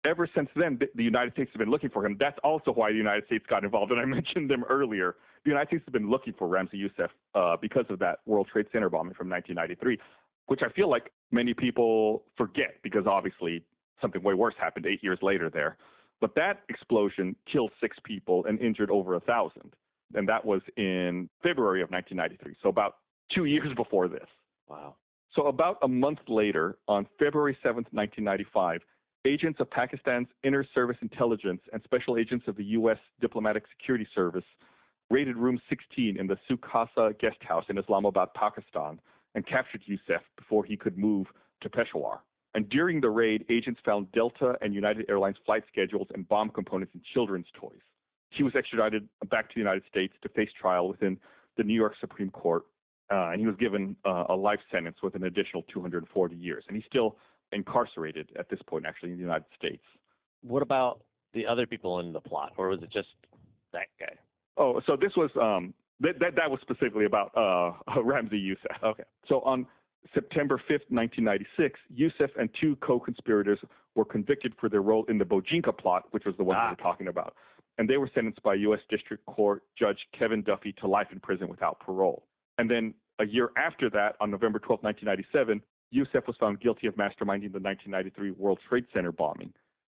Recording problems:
phone-call audio

